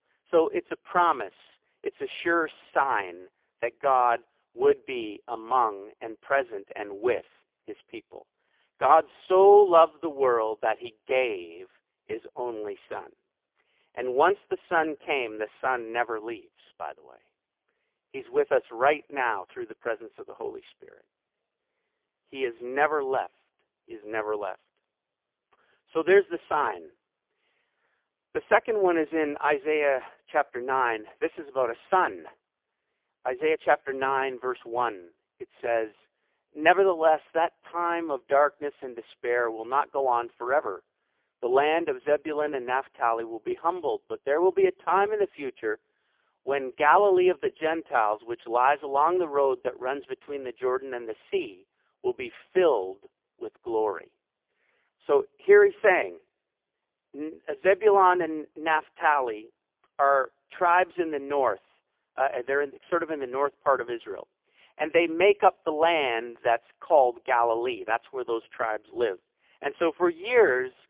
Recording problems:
phone-call audio; poor line; nothing above 3 kHz

